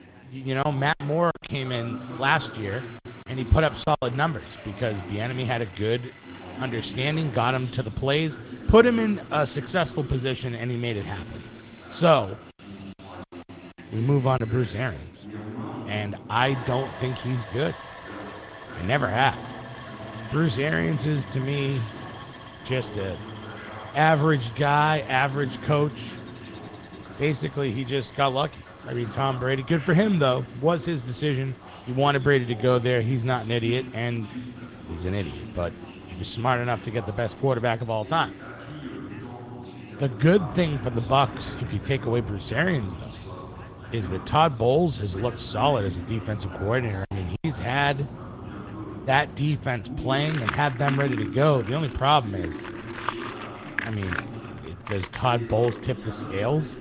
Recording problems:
high frequencies cut off; severe; nothing above 3.5 kHz
garbled, watery; slightly
machinery noise; noticeable; throughout; 15 dB below the speech
chatter from many people; noticeable; throughout; 15 dB below the speech
choppy; very; from 0.5 to 4 s, at 14 s and at 47 s; 9% of the speech affected

